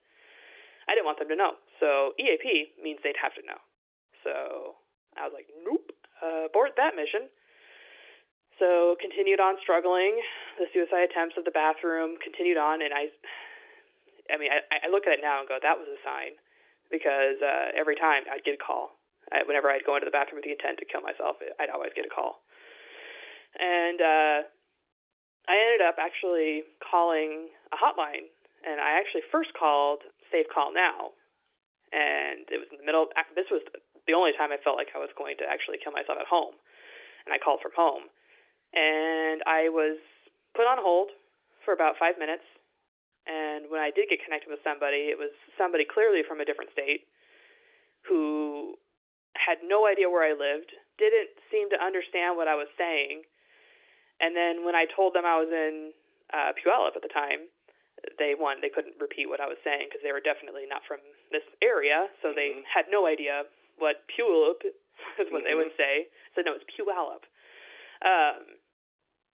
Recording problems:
phone-call audio; nothing above 3 kHz

